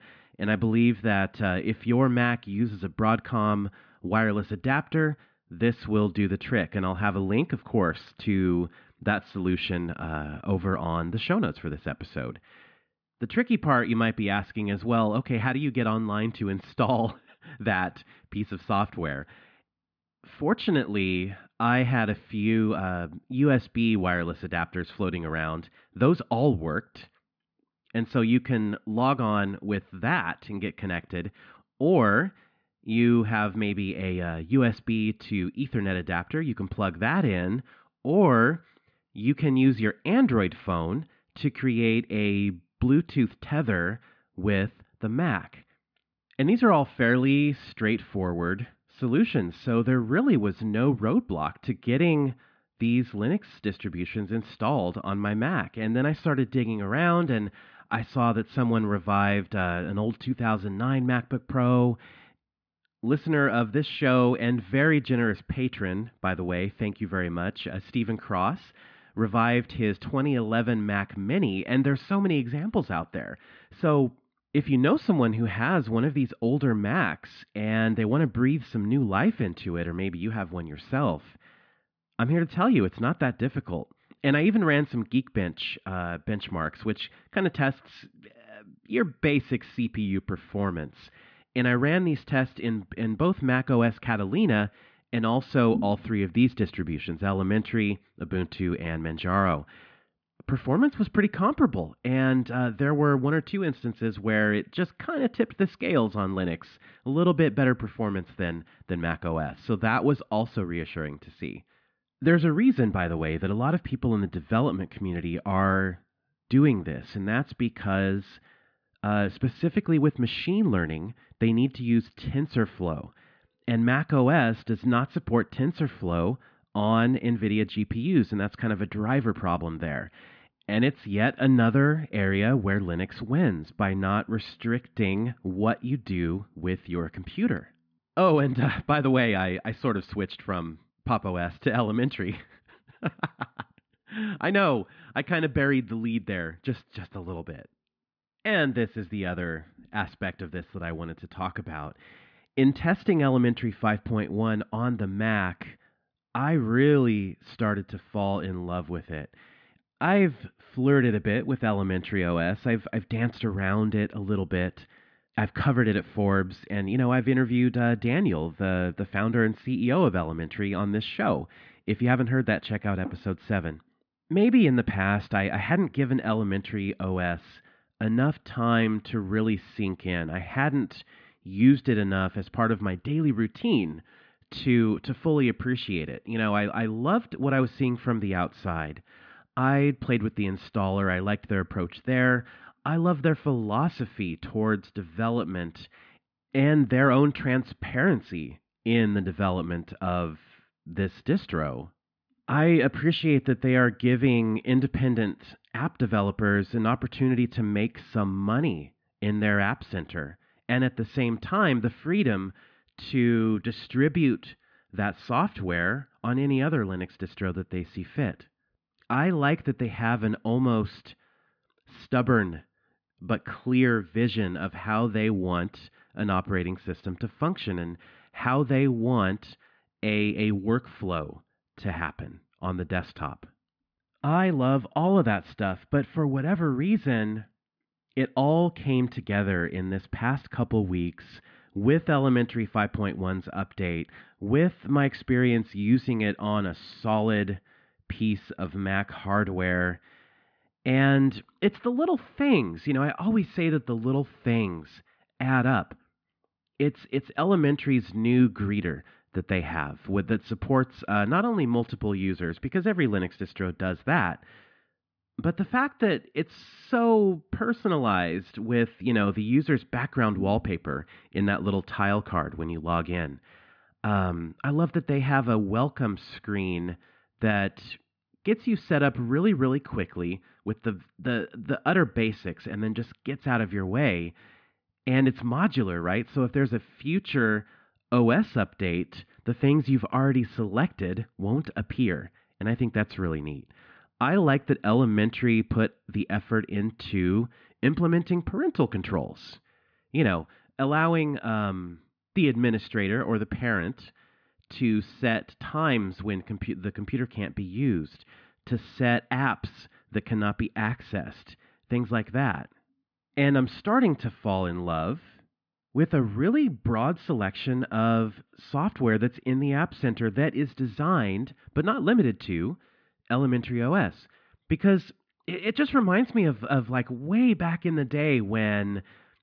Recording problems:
muffled; very; fading above 2 kHz
high frequencies cut off; noticeable; nothing above 5.5 kHz

